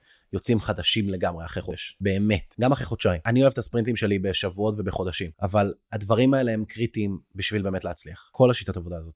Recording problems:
high frequencies cut off; severe; nothing above 4 kHz

